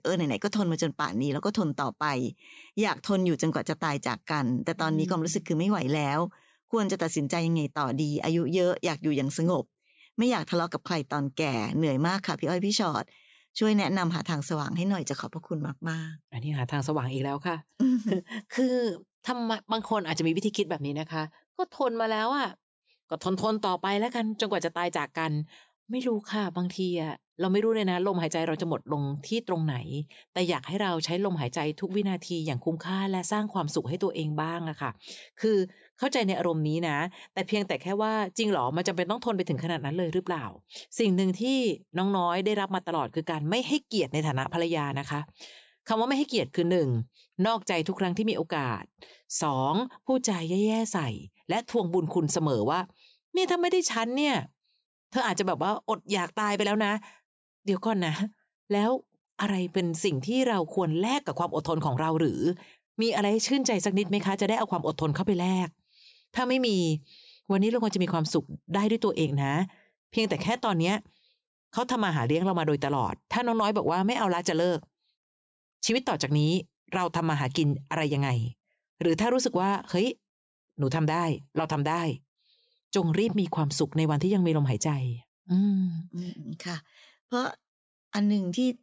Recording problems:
high frequencies cut off; noticeable; nothing above 8 kHz

